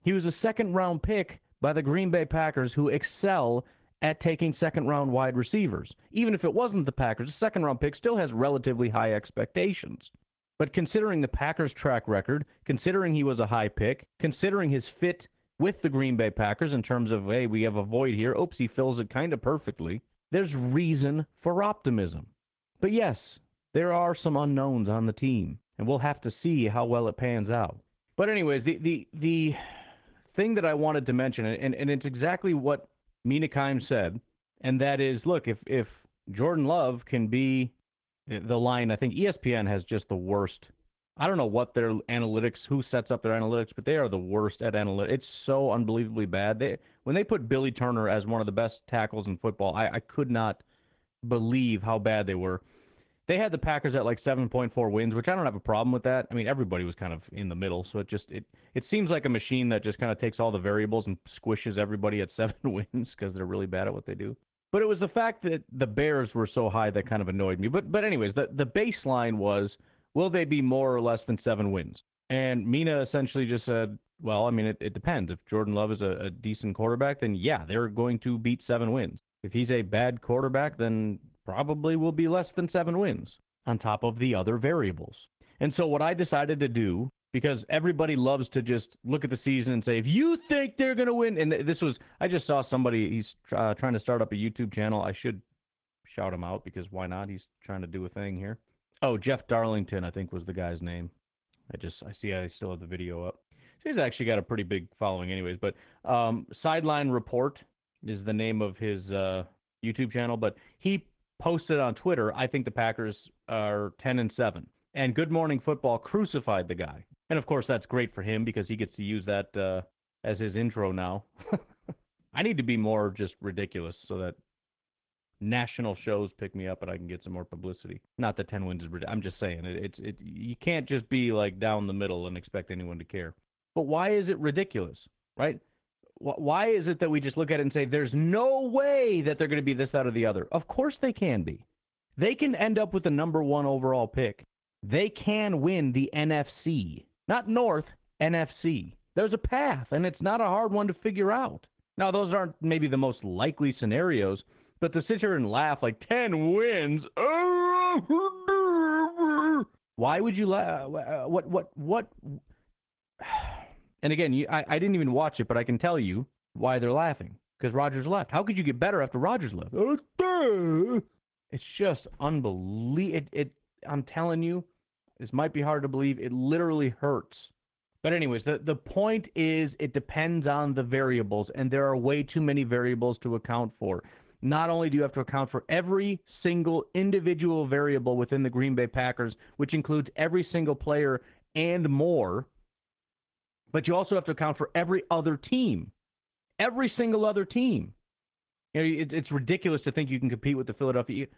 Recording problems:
high frequencies cut off; severe; nothing above 4 kHz
garbled, watery; slightly

